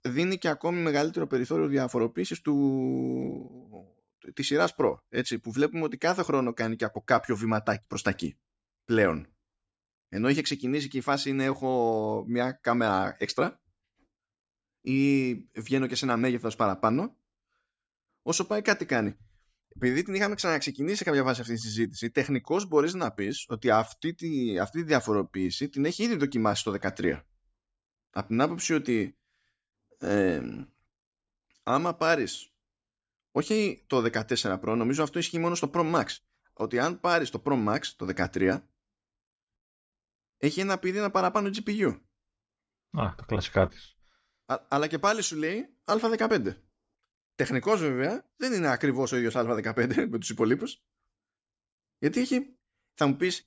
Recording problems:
high frequencies cut off; noticeable; nothing above 8 kHz

